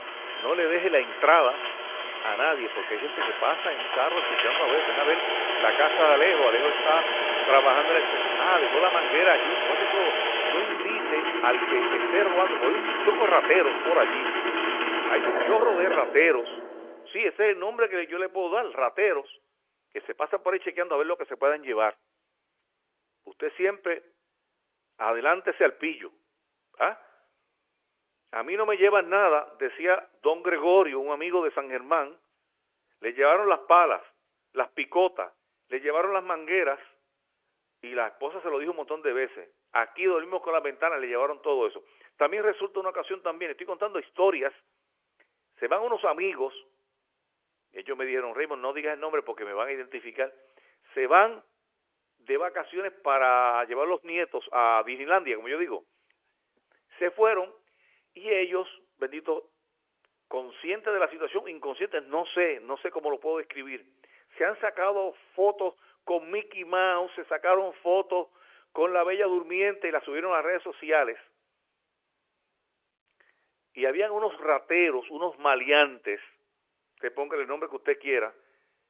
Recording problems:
phone-call audio
traffic noise; loud; until 17 s; as loud as the speech

